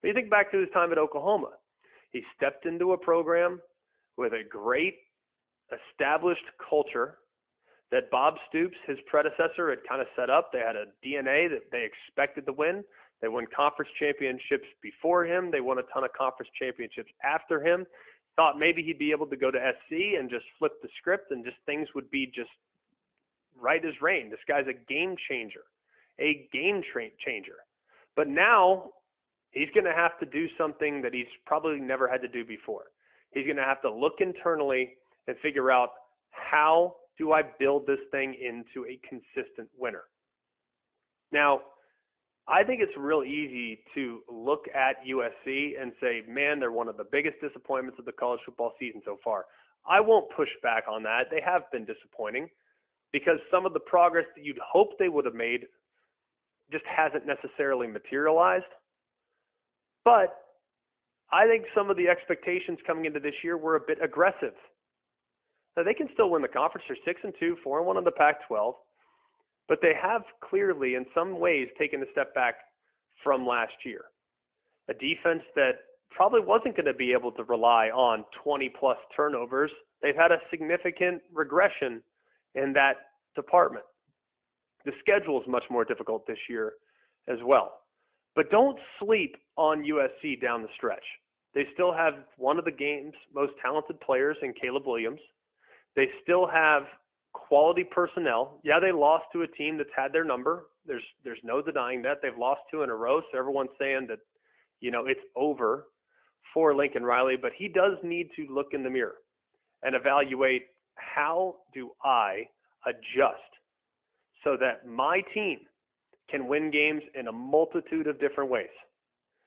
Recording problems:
phone-call audio

